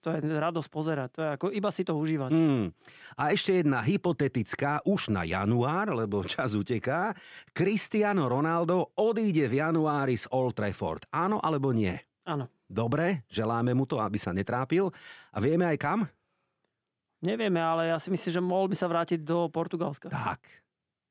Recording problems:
high frequencies cut off; severe; nothing above 4 kHz

